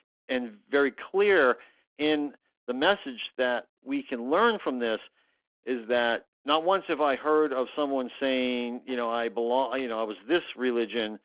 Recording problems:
phone-call audio

